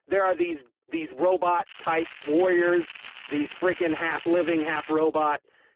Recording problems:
phone-call audio; poor line
crackling; noticeable; from 1.5 to 5 s; 15 dB below the speech

